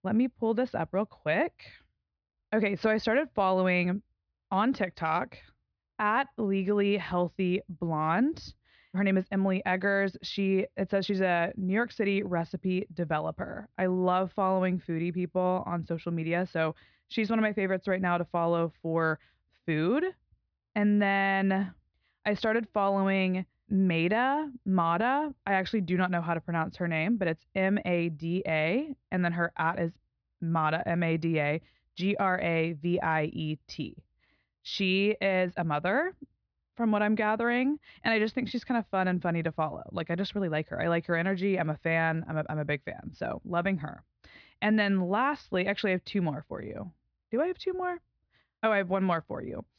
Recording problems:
high frequencies cut off; noticeable; nothing above 5.5 kHz

